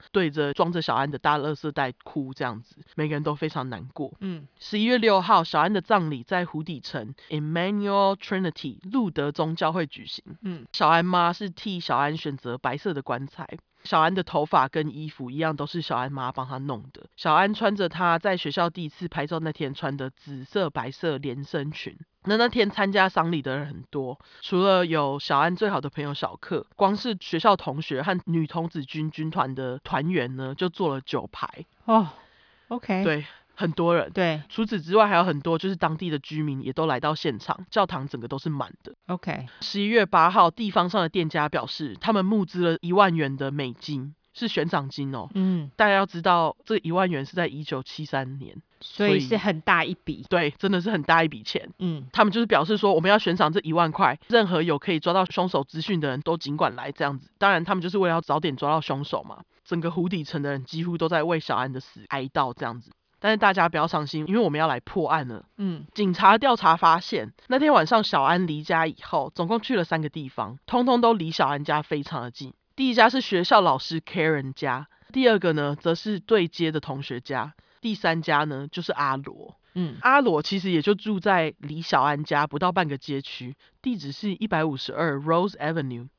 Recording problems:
high frequencies cut off; noticeable; nothing above 5.5 kHz

